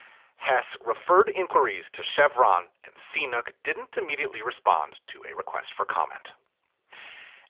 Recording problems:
phone-call audio; nothing above 3.5 kHz

